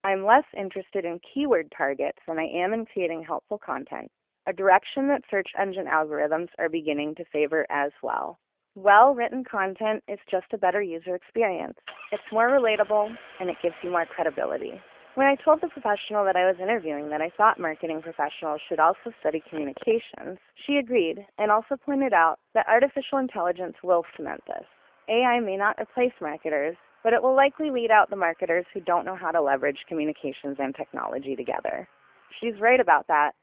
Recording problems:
phone-call audio; nothing above 3 kHz
traffic noise; faint; from 7.5 s on; 25 dB below the speech

